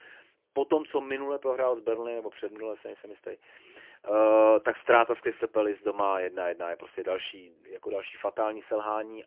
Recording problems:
phone-call audio; poor line; nothing above 3 kHz

